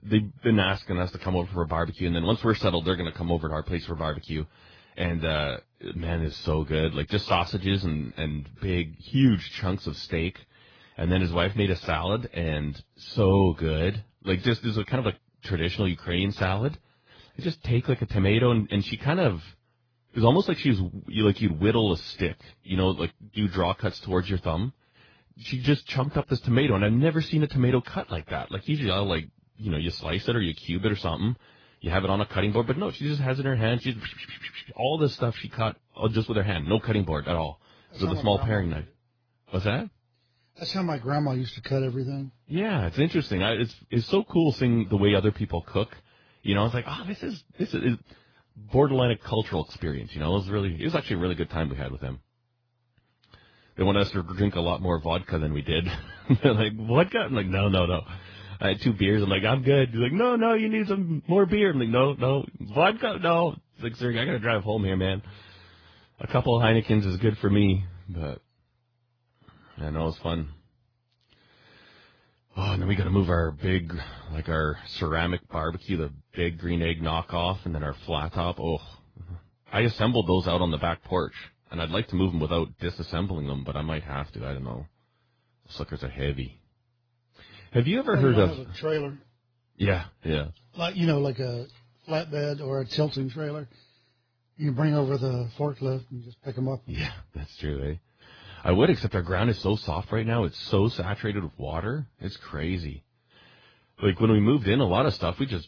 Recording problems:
garbled, watery; badly
high frequencies cut off; noticeable; nothing above 5 kHz

